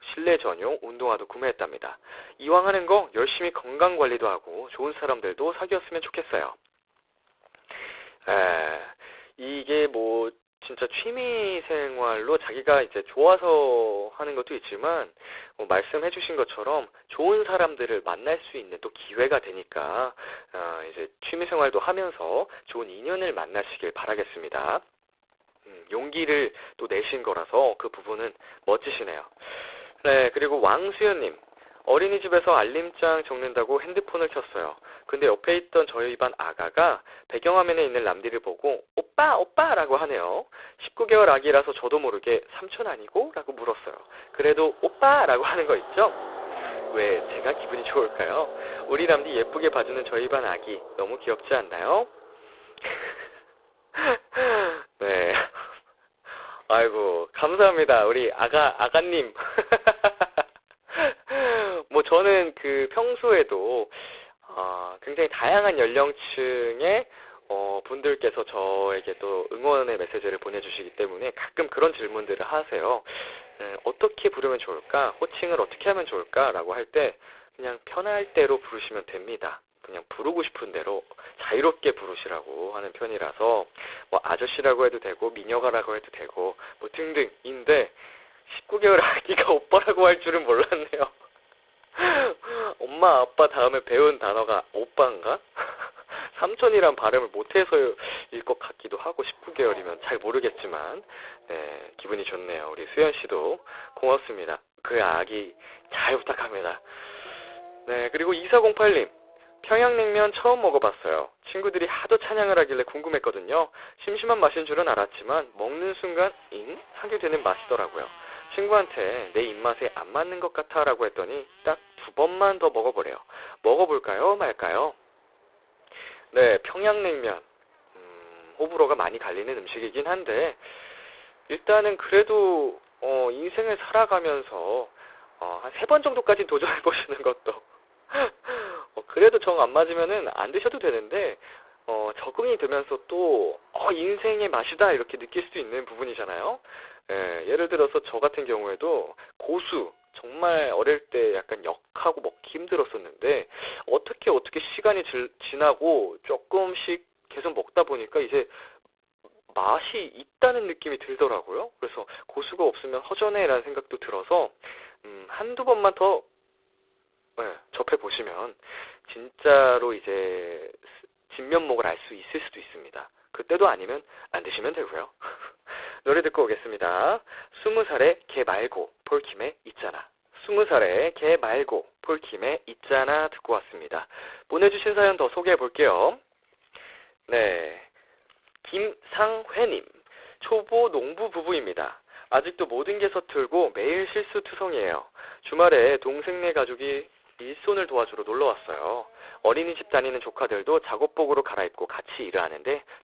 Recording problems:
phone-call audio; poor line; nothing above 3.5 kHz
traffic noise; faint; throughout; 20 dB below the speech

